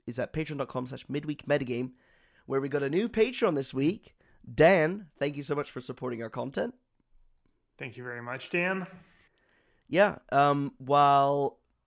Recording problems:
high frequencies cut off; severe; nothing above 4 kHz

